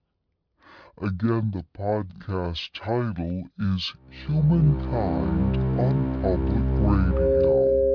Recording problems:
wrong speed and pitch; too slow and too low; 0.6 times normal speed
high frequencies cut off; noticeable; nothing above 5.5 kHz
background music; very loud; from 4.5 s on; 2 dB above the speech

